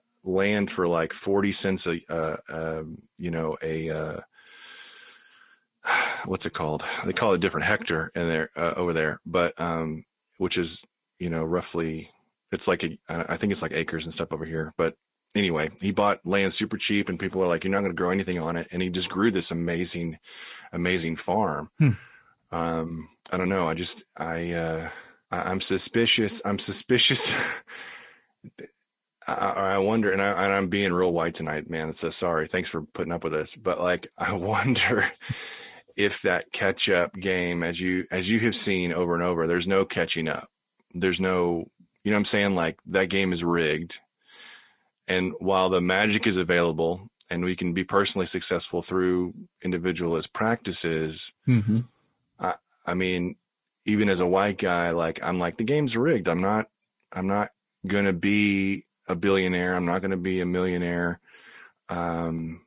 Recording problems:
high frequencies cut off; severe; nothing above 4 kHz
garbled, watery; slightly

